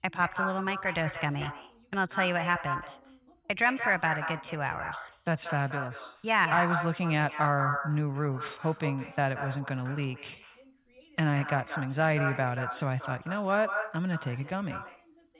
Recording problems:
echo of what is said; strong; throughout; 180 ms later, 6 dB below the speech
high frequencies cut off; severe; nothing above 4 kHz
voice in the background; faint; throughout; 30 dB below the speech

